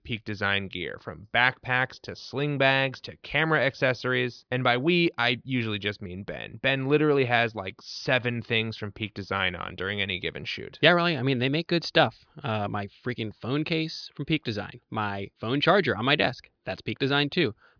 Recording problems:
high frequencies cut off; noticeable; nothing above 5.5 kHz

